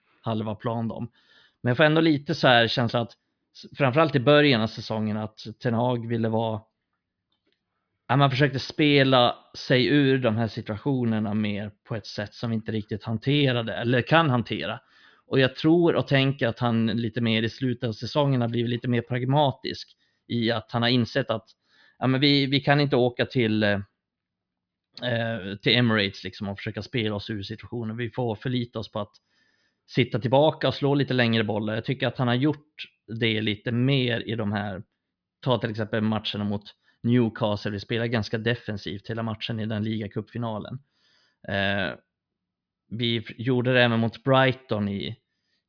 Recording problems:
high frequencies cut off; noticeable; nothing above 5.5 kHz

